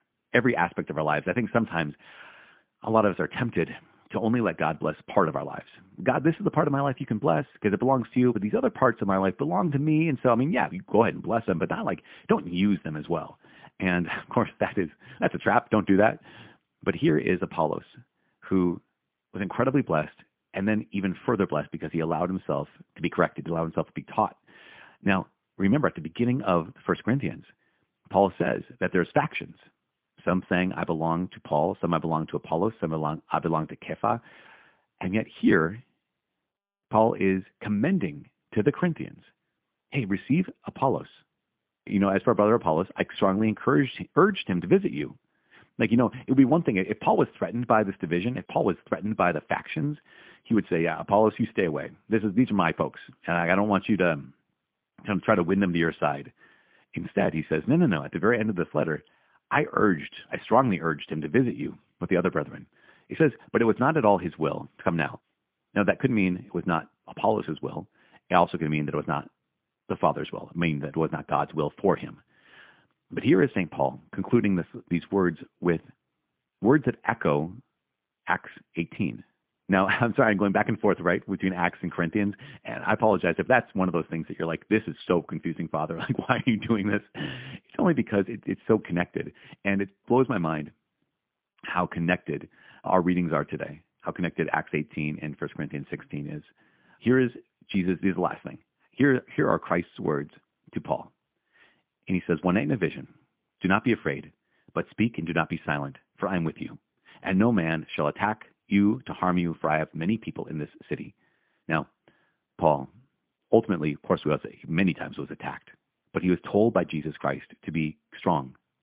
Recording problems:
phone-call audio; poor line; nothing above 3.5 kHz

